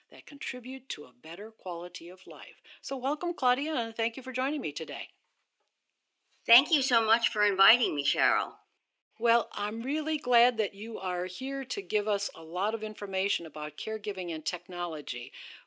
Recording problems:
thin; somewhat; fading below 350 Hz
high frequencies cut off; noticeable; nothing above 8 kHz

